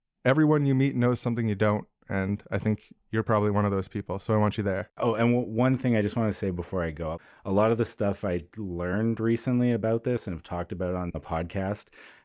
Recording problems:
high frequencies cut off; severe; nothing above 4 kHz

